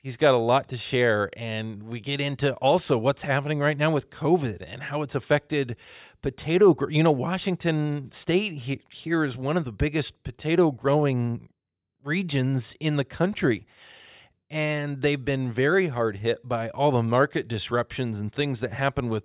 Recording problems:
high frequencies cut off; severe; nothing above 4 kHz

